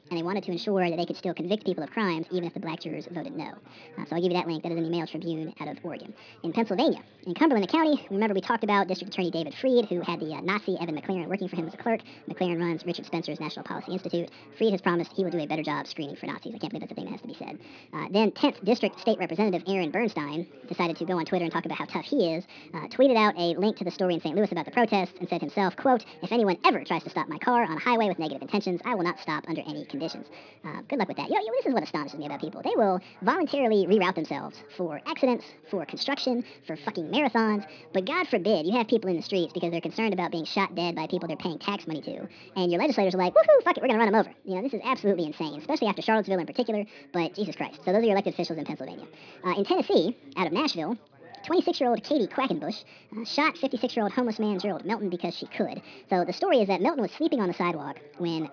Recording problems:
wrong speed and pitch; too fast and too high; 1.5 times normal speed
high frequencies cut off; noticeable; nothing above 5.5 kHz
background chatter; faint; throughout; 4 voices, 25 dB below the speech

